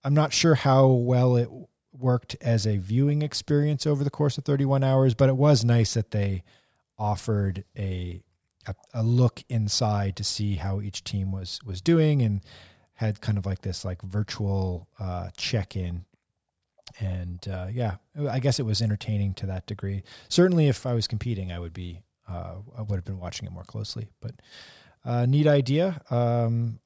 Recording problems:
high frequencies cut off; noticeable; nothing above 8 kHz

